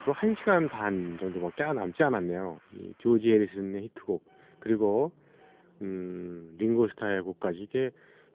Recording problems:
phone-call audio; nothing above 3.5 kHz
traffic noise; faint; throughout; 25 dB below the speech

